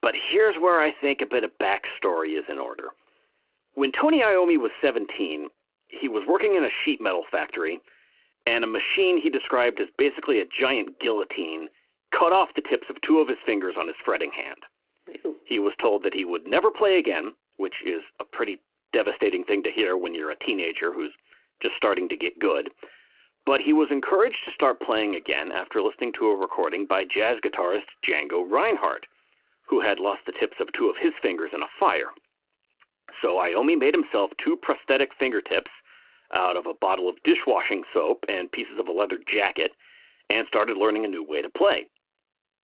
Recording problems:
phone-call audio

